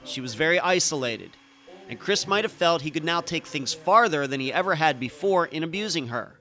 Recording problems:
high frequencies cut off; noticeable; nothing above 8 kHz
household noises; faint; throughout; 30 dB below the speech
background chatter; faint; throughout; 2 voices, 25 dB below the speech

